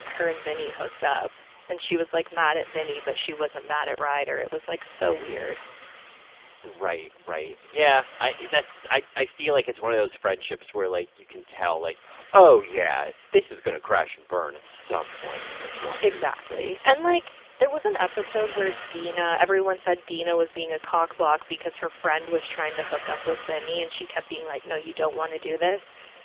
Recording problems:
phone-call audio; poor line; nothing above 3.5 kHz
traffic noise; noticeable; throughout; 15 dB below the speech

